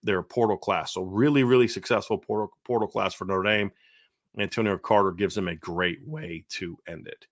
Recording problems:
high frequencies cut off; noticeable; nothing above 8 kHz

